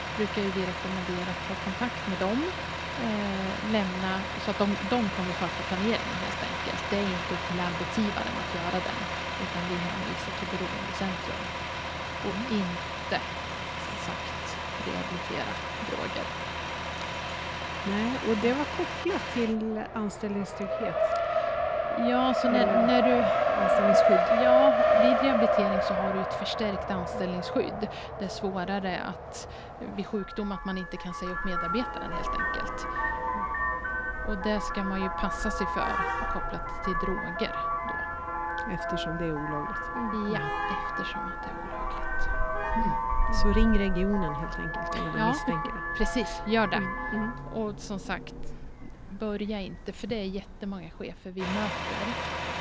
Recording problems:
high frequencies cut off; noticeable; nothing above 8 kHz
traffic noise; very loud; throughout; 2 dB above the speech

